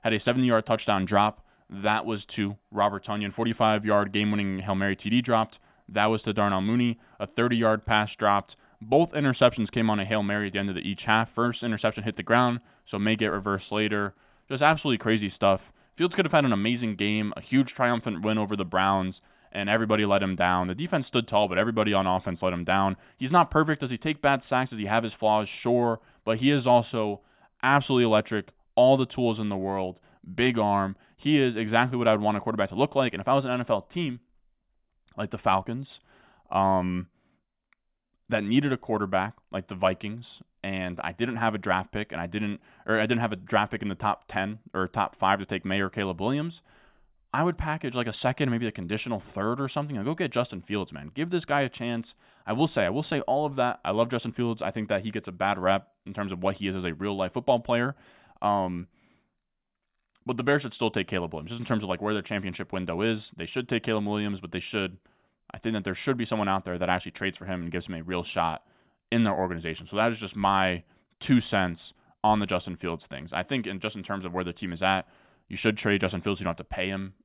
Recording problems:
high frequencies cut off; severe; nothing above 4 kHz

